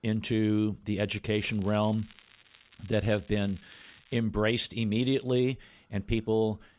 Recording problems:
high frequencies cut off; severe; nothing above 4 kHz
crackling; faint; from 1.5 to 4 s; 25 dB below the speech

